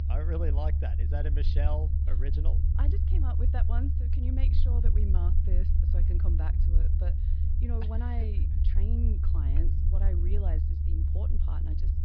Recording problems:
high frequencies cut off; noticeable; nothing above 5.5 kHz
low rumble; loud; throughout; 2 dB below the speech

